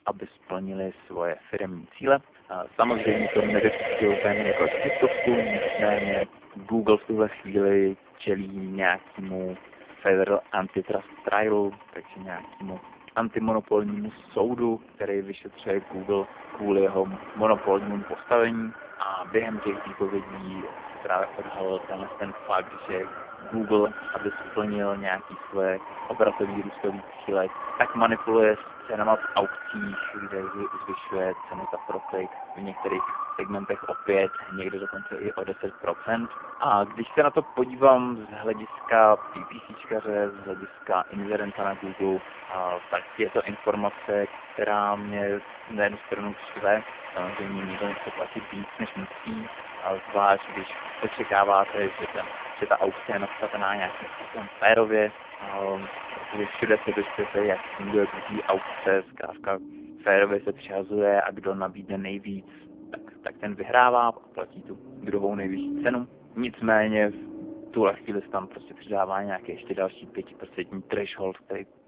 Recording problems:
phone-call audio; poor line
traffic noise; noticeable; throughout; 10 dB below the speech
siren; loud; from 3 to 6 s; peak 1 dB above the speech

